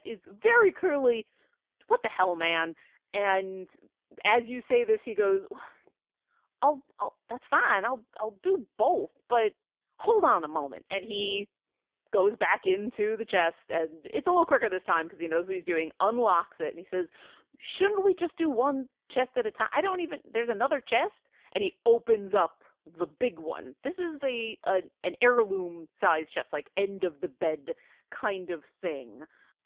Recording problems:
phone-call audio; poor line; nothing above 3.5 kHz

